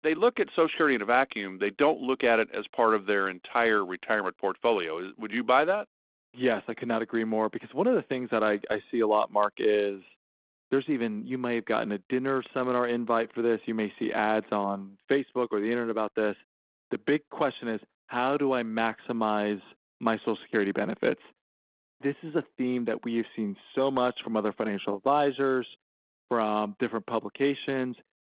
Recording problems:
phone-call audio

